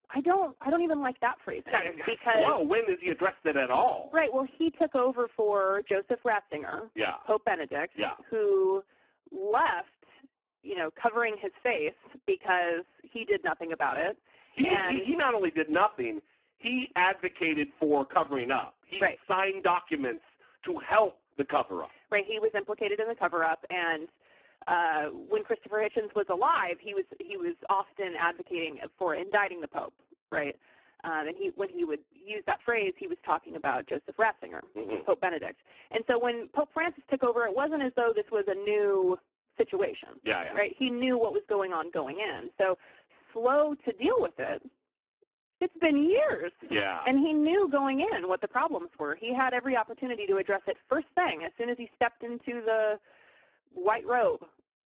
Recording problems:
phone-call audio; poor line

